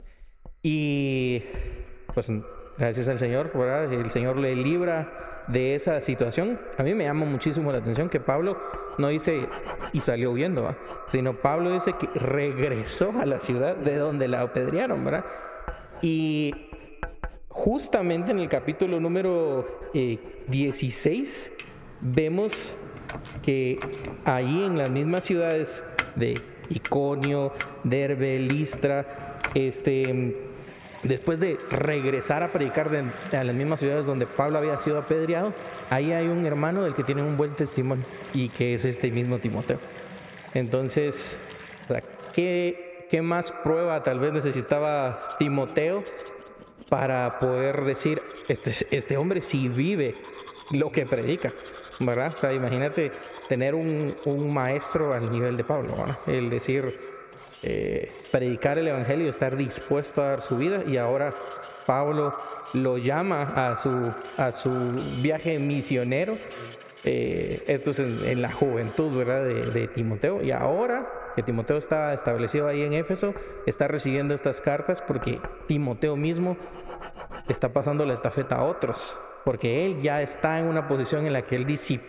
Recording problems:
high frequencies cut off; severe; nothing above 4 kHz
echo of what is said; noticeable; throughout; 120 ms later, 15 dB below the speech
muffled; very slightly; fading above 2 kHz
squashed, flat; somewhat, background pumping
household noises; noticeable; throughout; 15 dB below the speech

